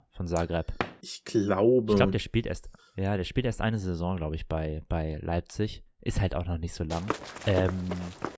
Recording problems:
high frequencies cut off; noticeable; nothing above 8 kHz
door banging; noticeable; at 1 s; peak 6 dB below the speech
footsteps; noticeable; from 7 s on; peak 5 dB below the speech

